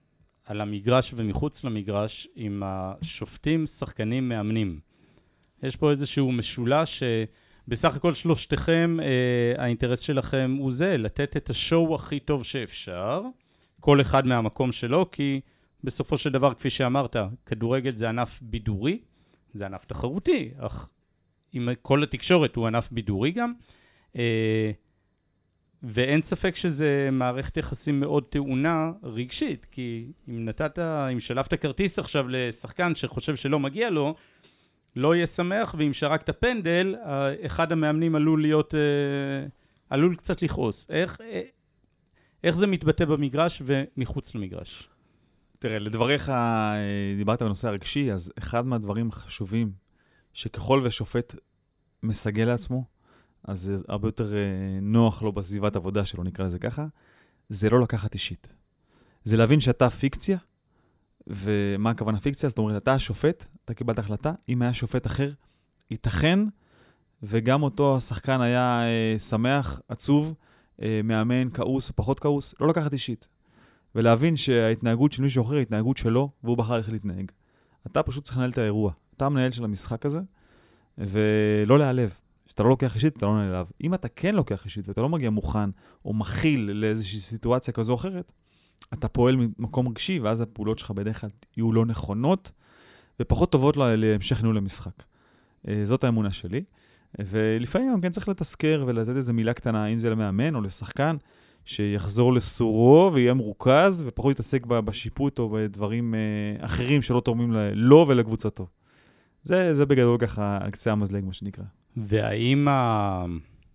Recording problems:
high frequencies cut off; severe; nothing above 4 kHz

